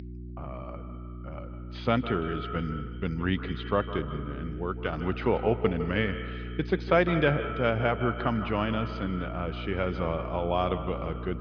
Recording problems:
echo of what is said; strong; throughout; 150 ms later, 9 dB below the speech
high frequencies cut off; noticeable; nothing above 5.5 kHz
electrical hum; noticeable; throughout; 60 Hz, 20 dB below the speech

